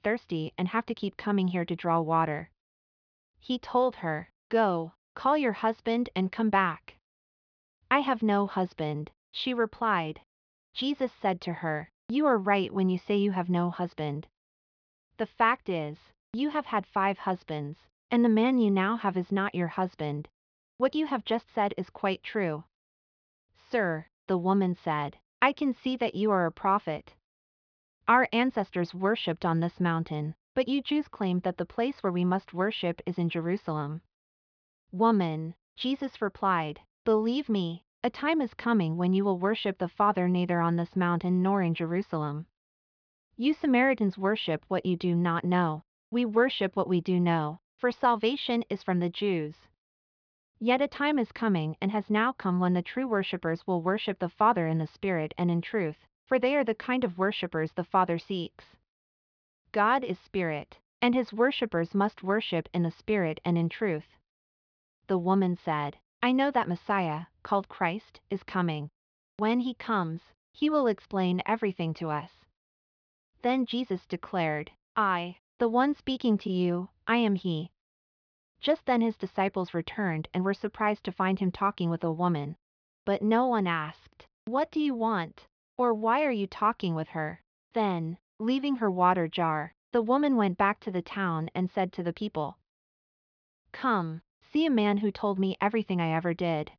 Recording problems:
high frequencies cut off; noticeable; nothing above 5.5 kHz

